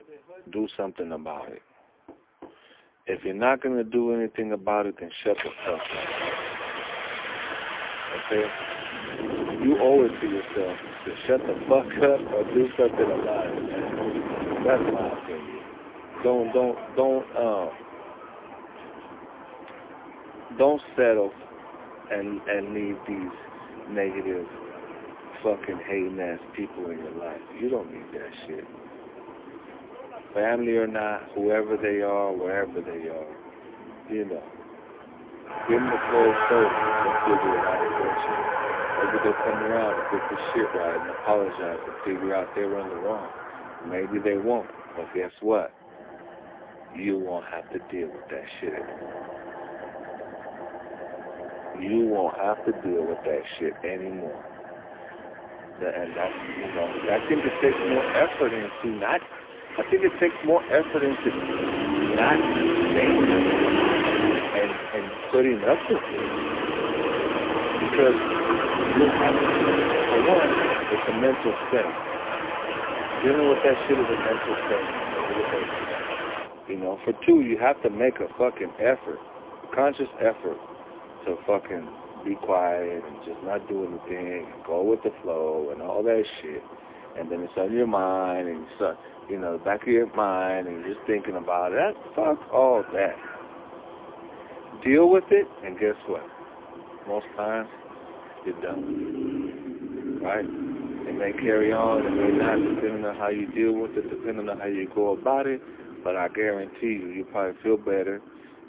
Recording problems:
phone-call audio; poor line; nothing above 3.5 kHz
traffic noise; loud; throughout; 3 dB below the speech

